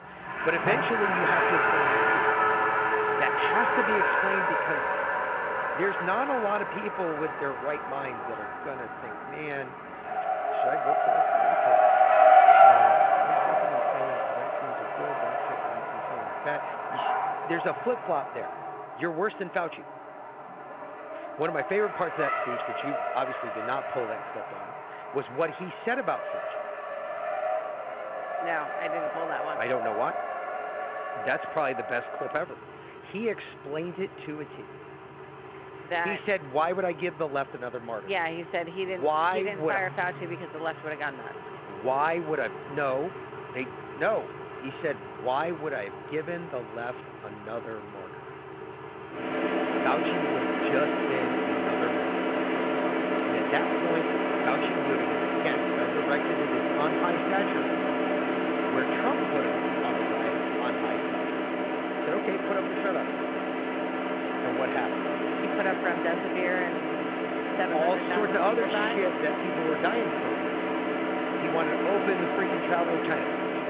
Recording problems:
phone-call audio
traffic noise; very loud; throughout; 5 dB above the speech

